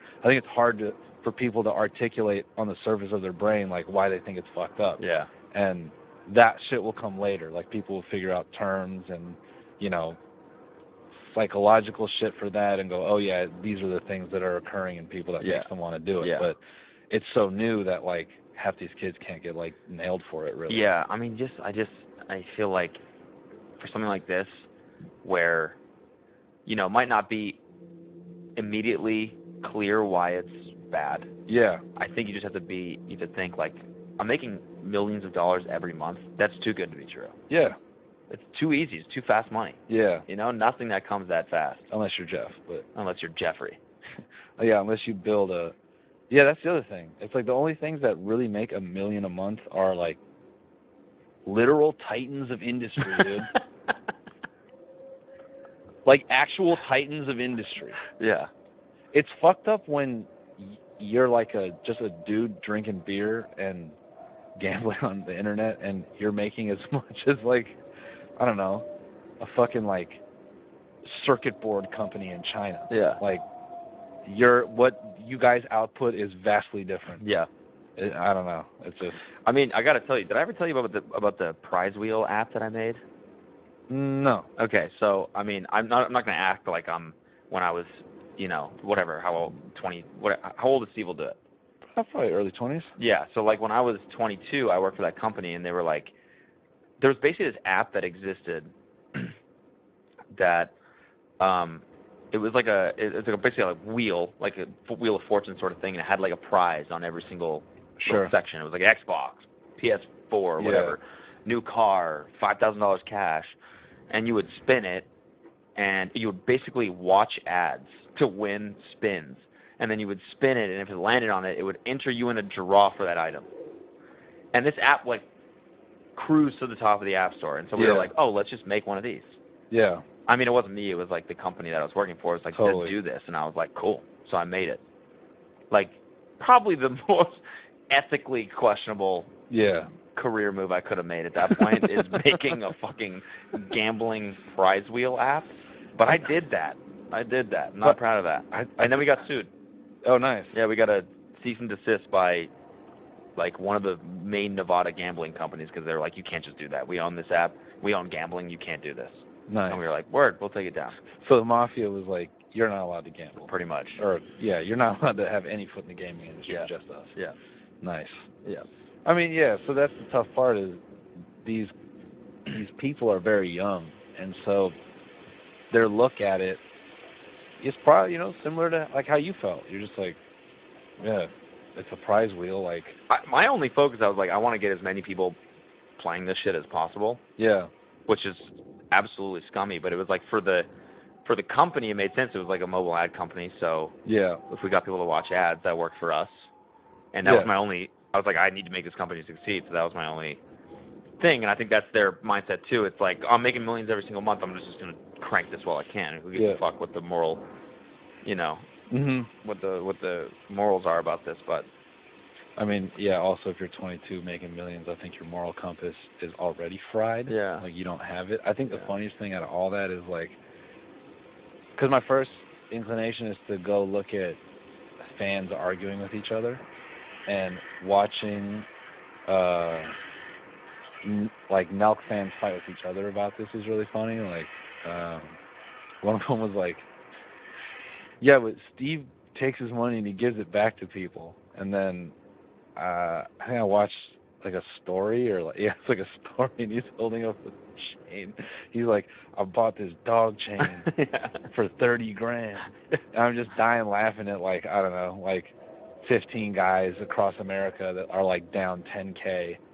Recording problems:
phone-call audio; nothing above 3.5 kHz
wind in the background; faint; throughout; 25 dB below the speech

